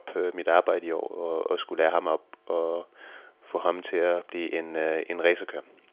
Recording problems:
phone-call audio; nothing above 3.5 kHz

